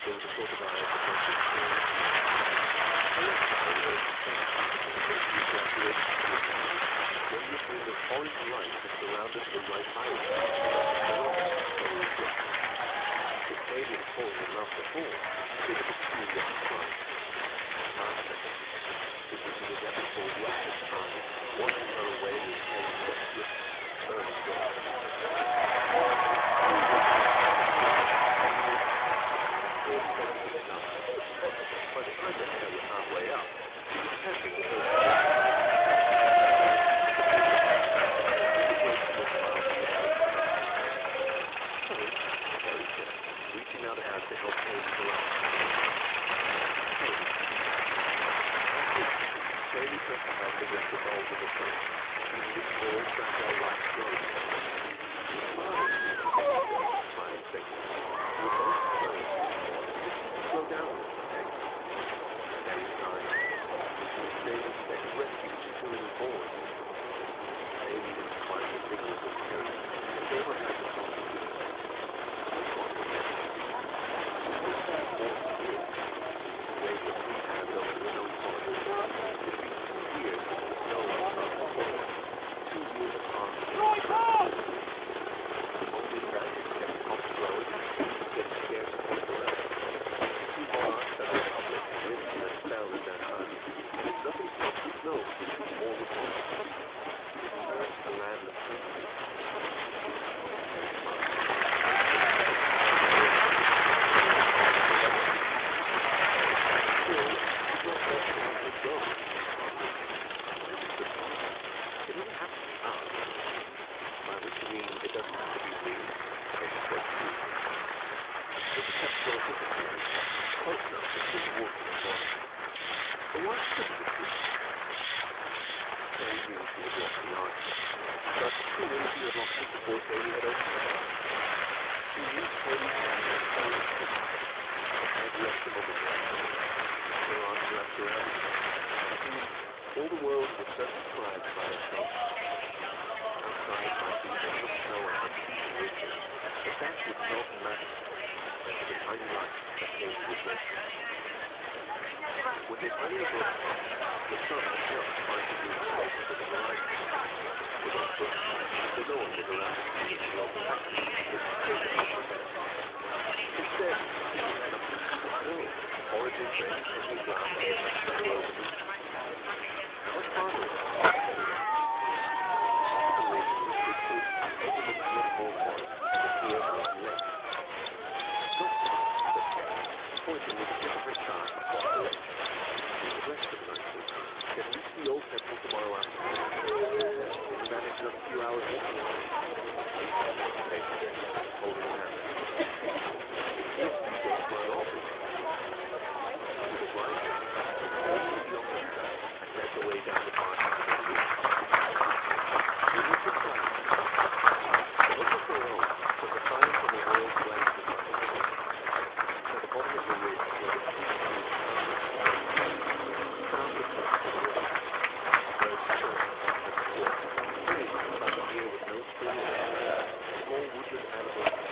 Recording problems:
phone-call audio
crowd noise; very loud; throughout; 8 dB above the speech
machinery noise; loud; throughout; 1 dB below the speech
murmuring crowd; loud; throughout; 10 dB below the speech

